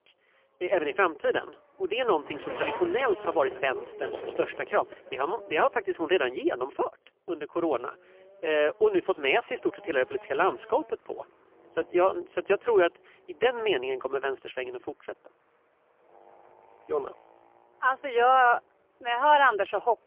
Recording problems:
phone-call audio; poor line; nothing above 3 kHz
traffic noise; noticeable; throughout; 15 dB below the speech

